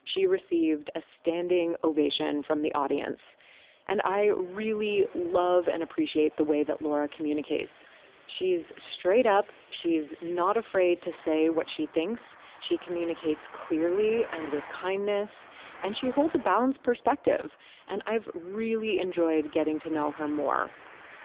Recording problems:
phone-call audio; poor line
traffic noise; faint; throughout; 20 dB below the speech

